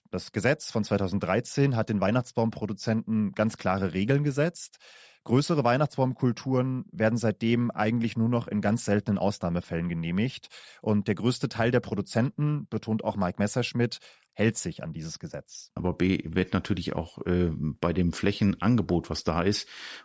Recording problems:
high frequencies cut off; noticeable; nothing above 8 kHz

